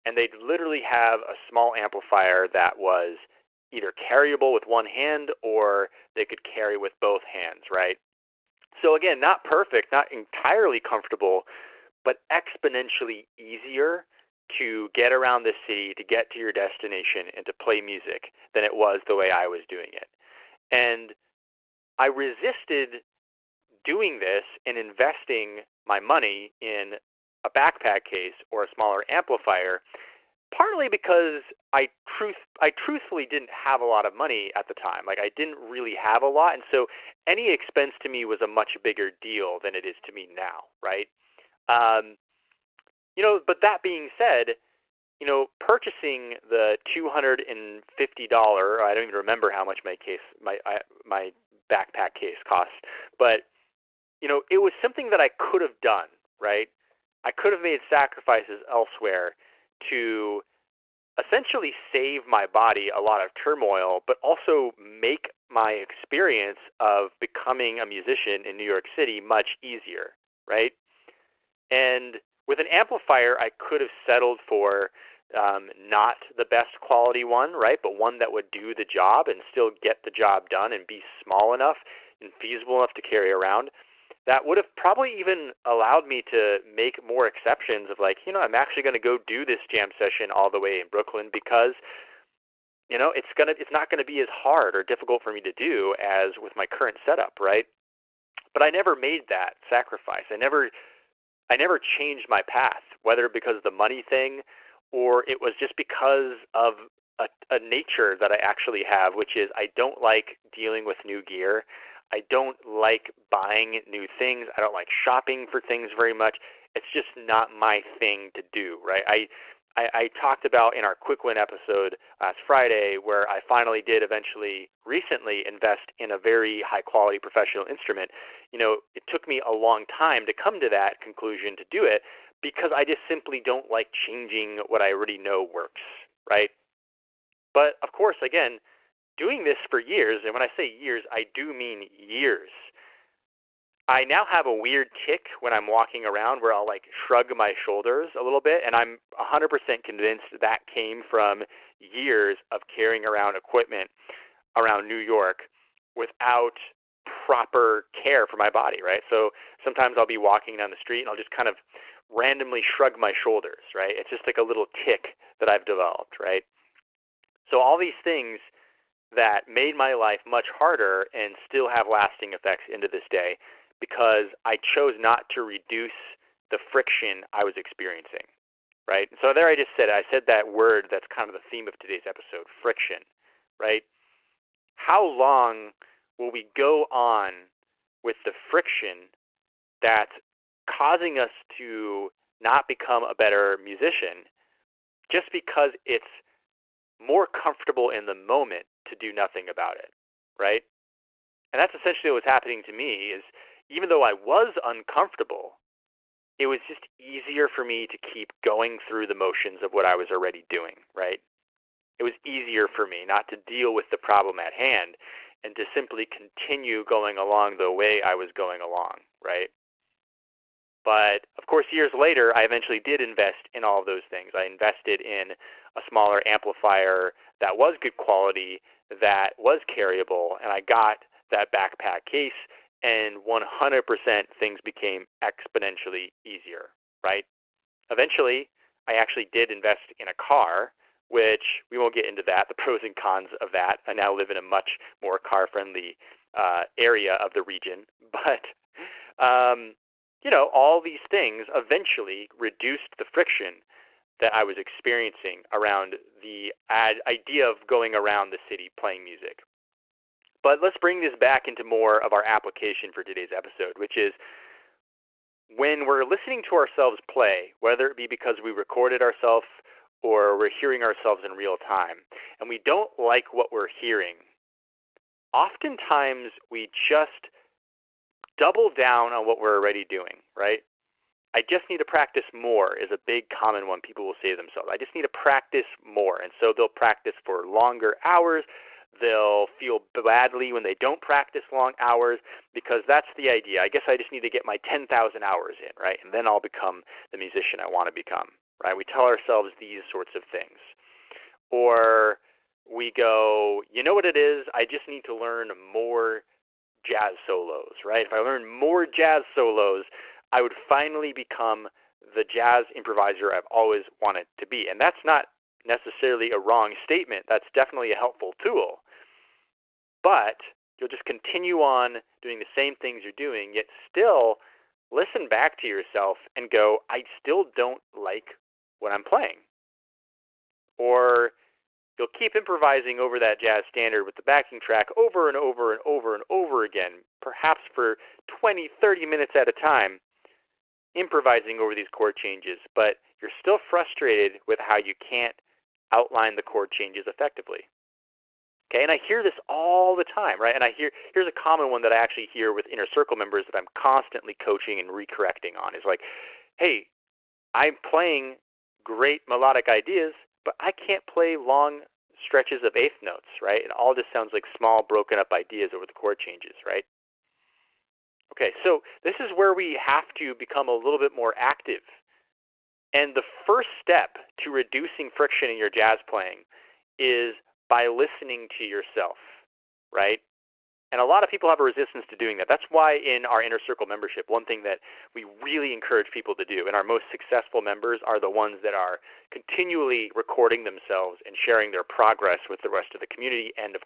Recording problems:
phone-call audio

